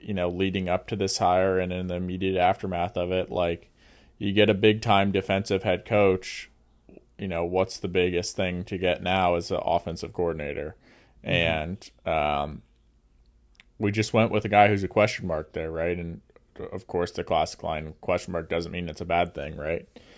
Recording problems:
high frequencies cut off; noticeable; nothing above 8 kHz

